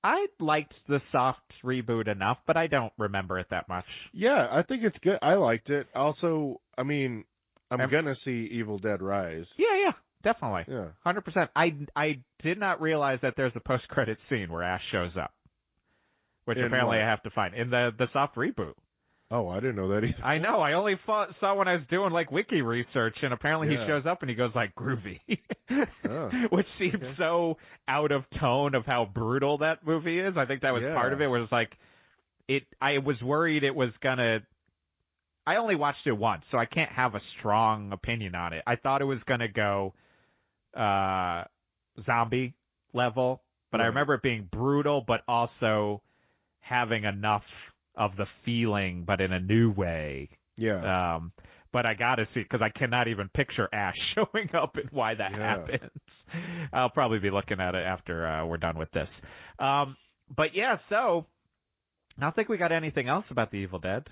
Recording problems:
high frequencies cut off; severe; nothing above 3.5 kHz
garbled, watery; slightly

